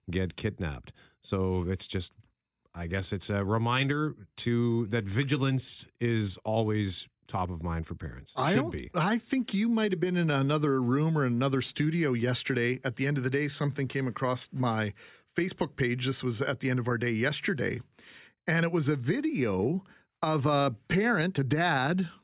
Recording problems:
high frequencies cut off; severe; nothing above 4 kHz

